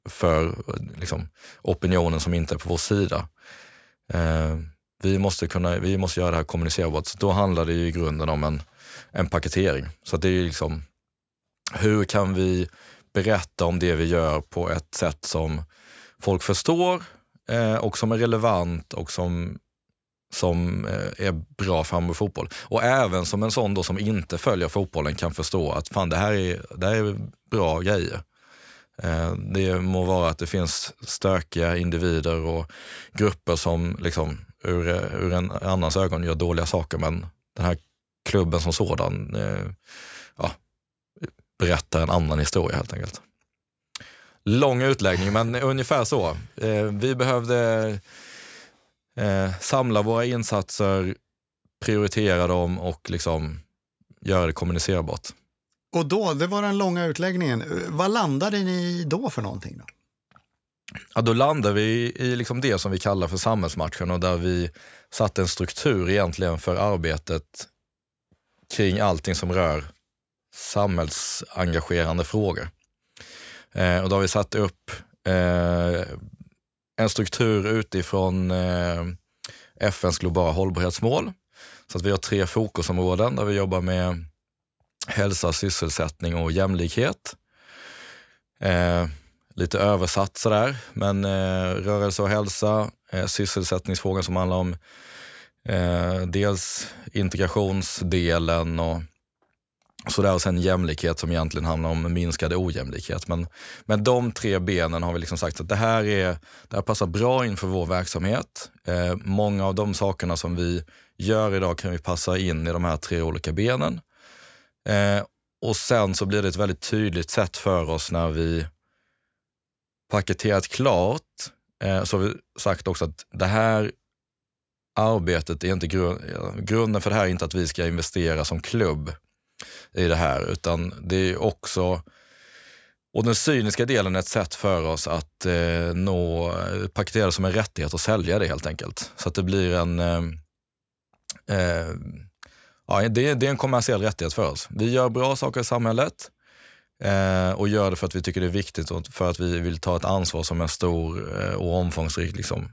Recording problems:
high frequencies cut off; noticeable; nothing above 8 kHz

